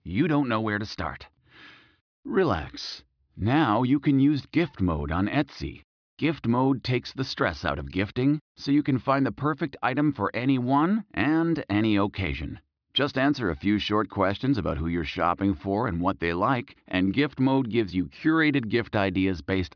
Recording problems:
high frequencies cut off; noticeable; nothing above 5.5 kHz

